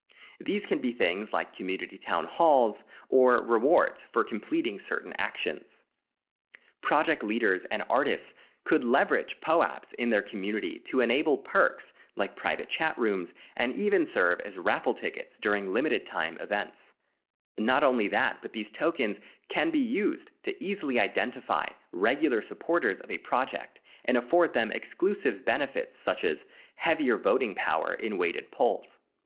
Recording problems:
phone-call audio

